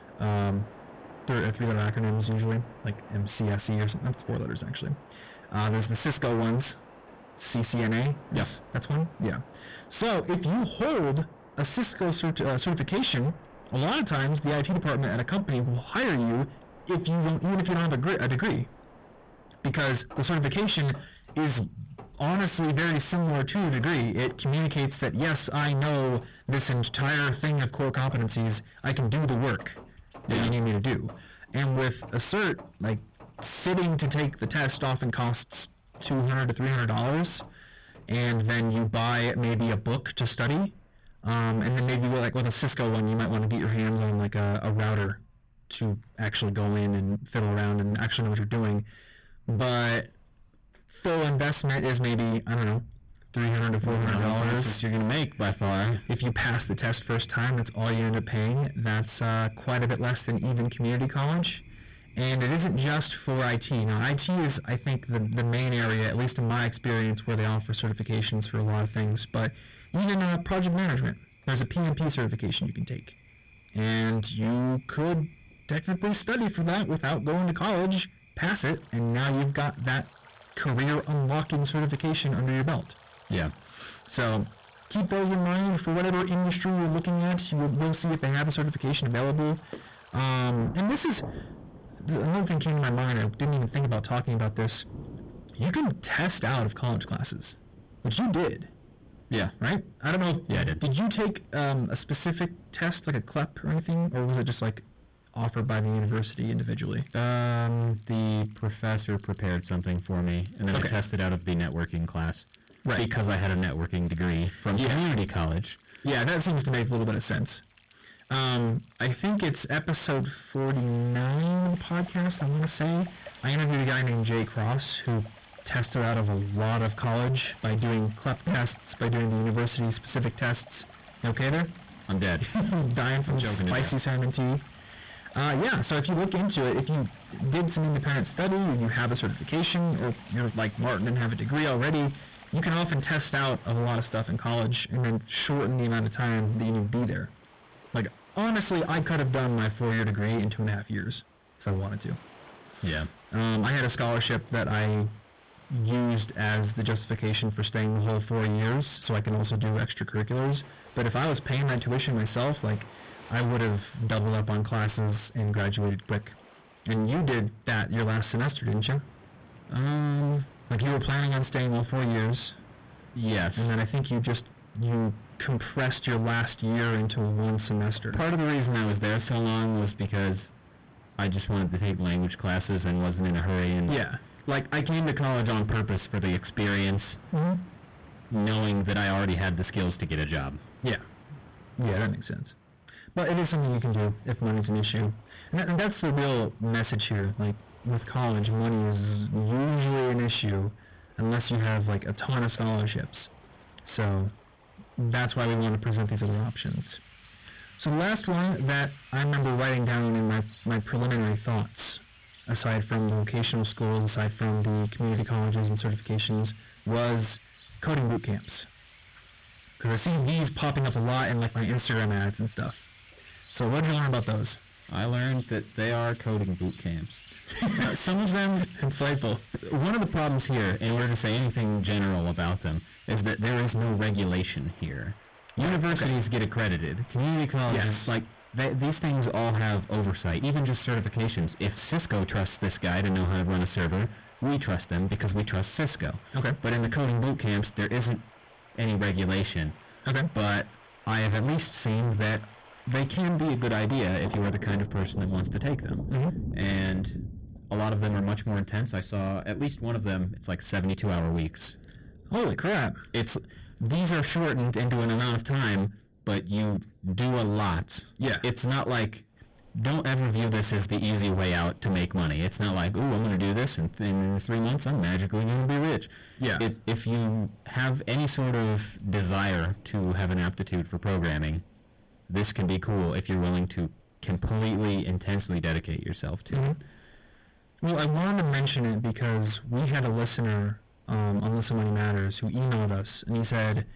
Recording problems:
distortion; heavy; 34% of the sound clipped
high frequencies cut off; severe; nothing above 4 kHz
rain or running water; faint; throughout; 20 dB below the speech

